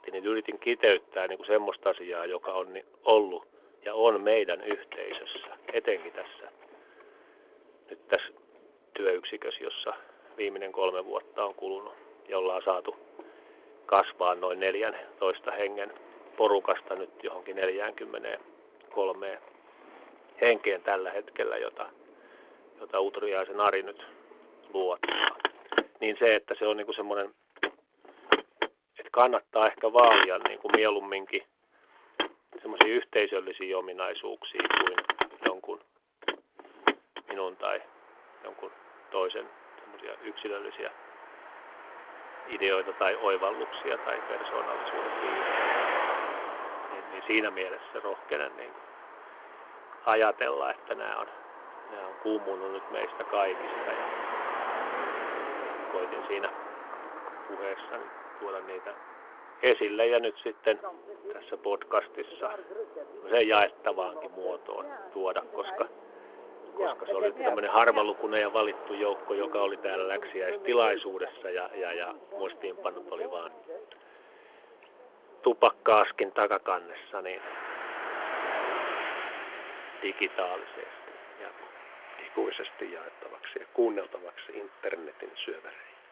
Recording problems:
phone-call audio
traffic noise; loud; throughout; 4 dB below the speech

